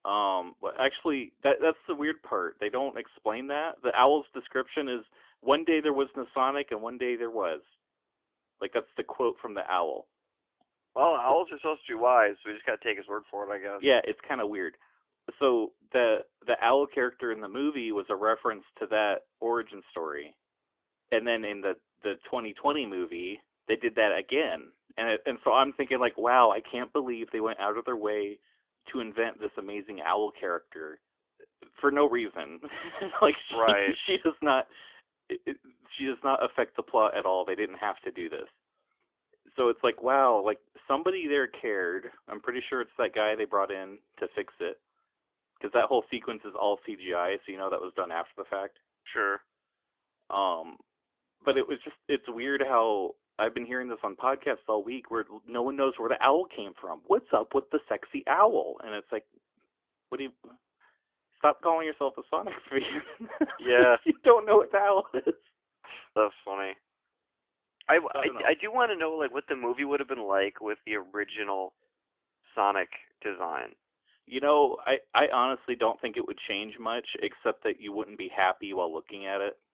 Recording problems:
phone-call audio; nothing above 3.5 kHz

